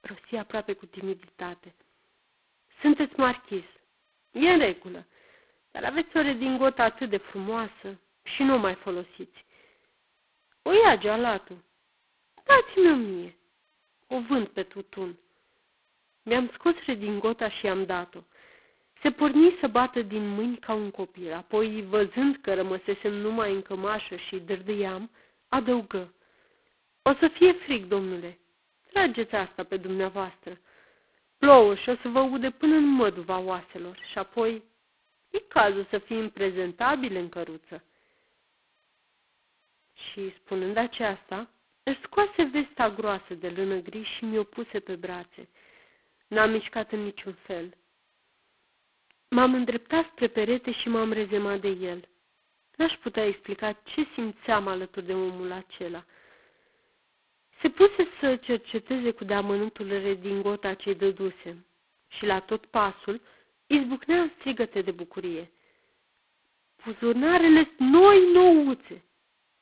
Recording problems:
phone-call audio; poor line; nothing above 4 kHz

